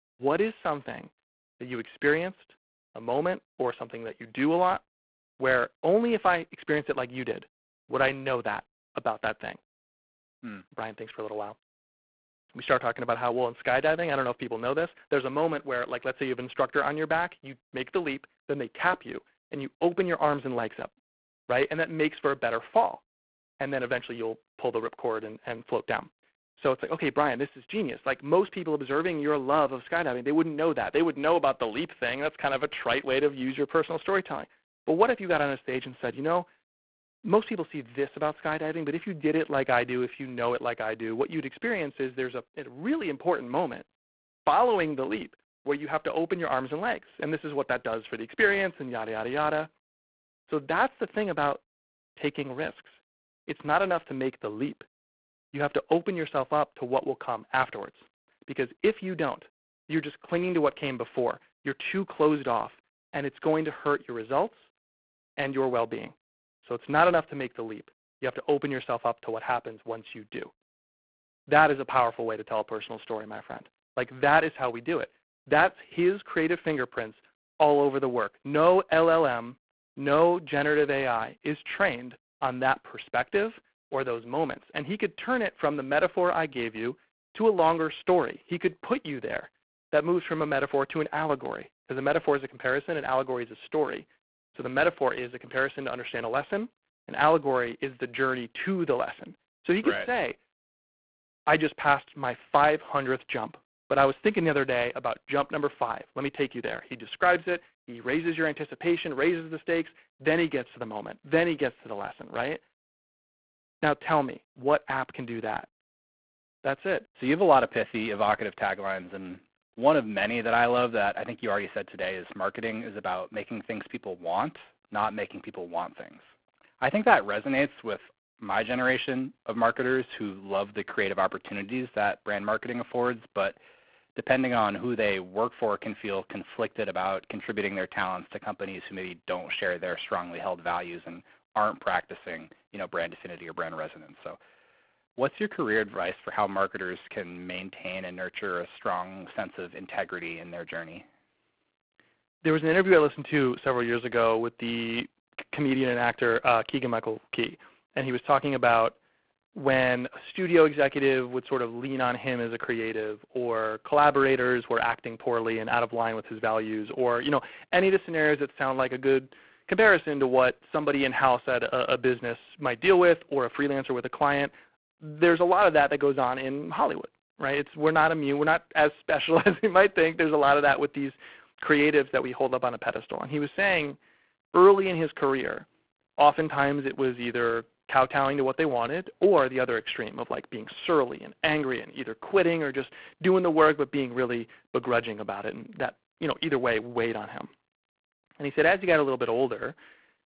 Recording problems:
phone-call audio; poor line; nothing above 4 kHz

